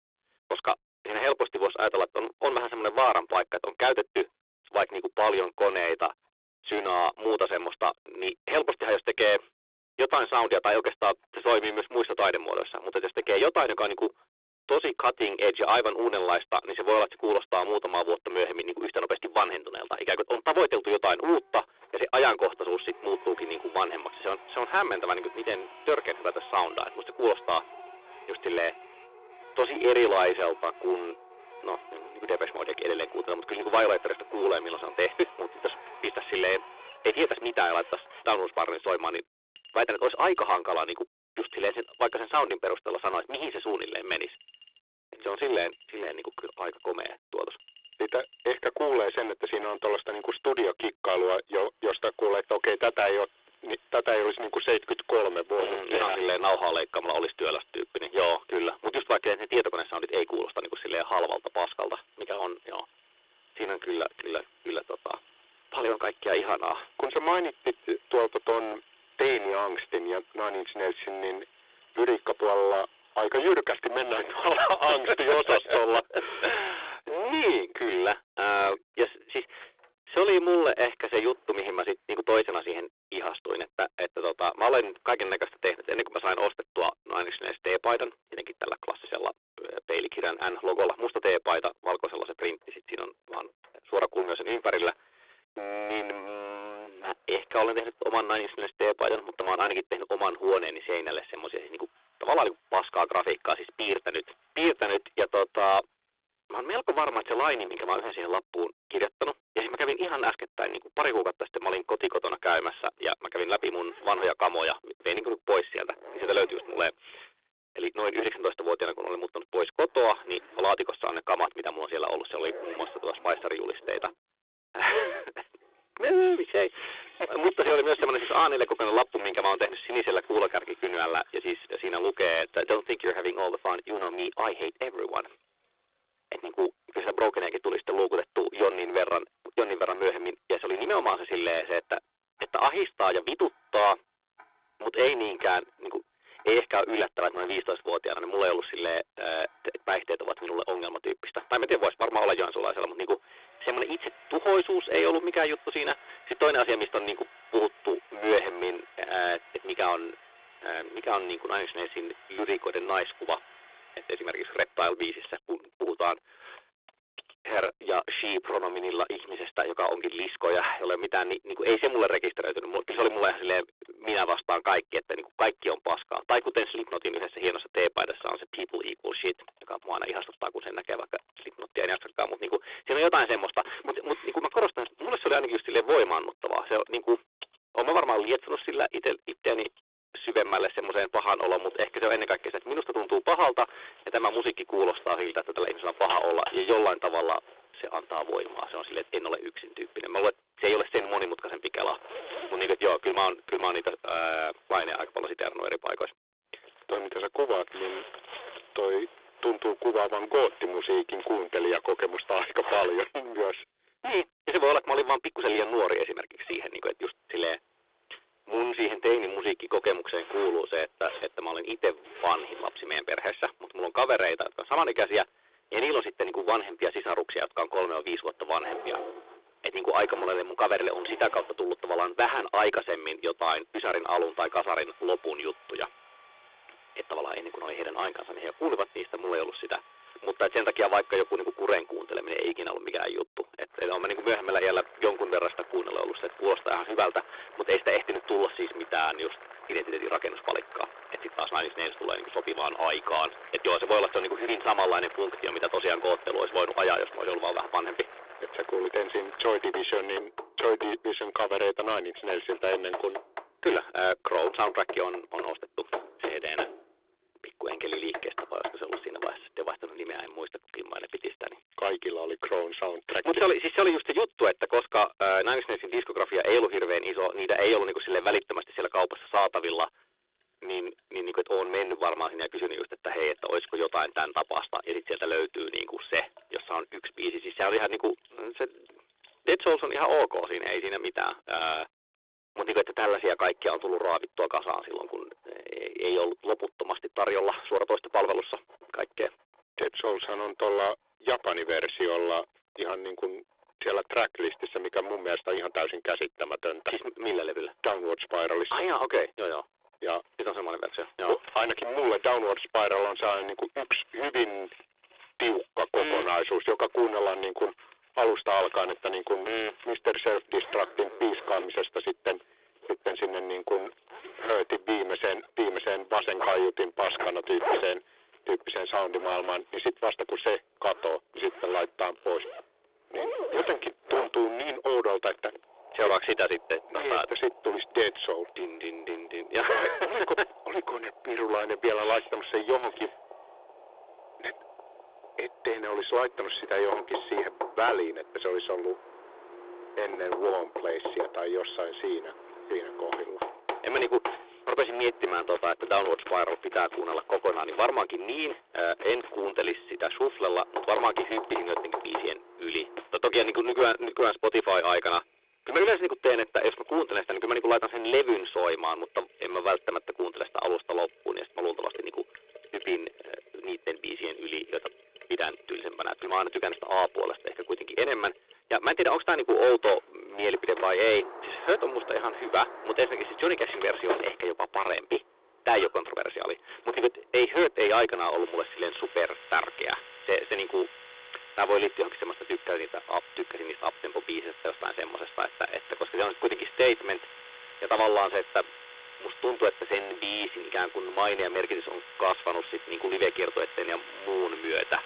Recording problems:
distortion; heavy; 6% of the sound clipped
phone-call audio
household noises; noticeable; throughout; 15 dB below the speech

